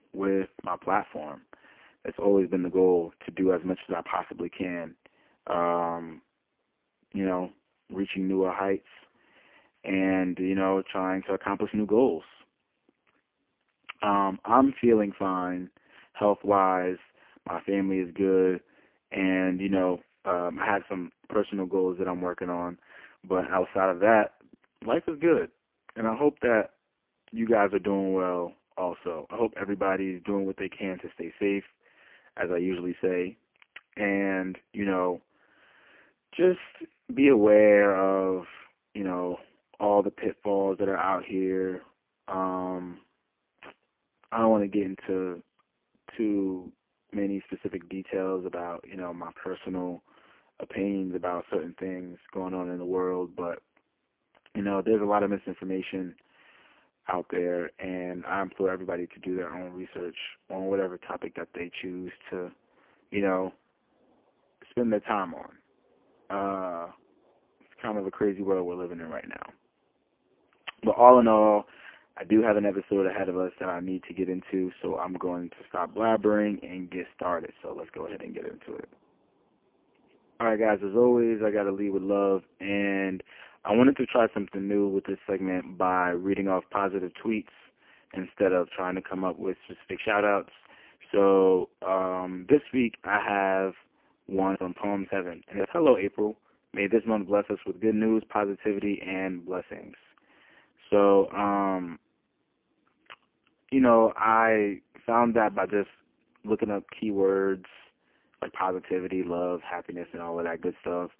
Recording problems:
phone-call audio; poor line

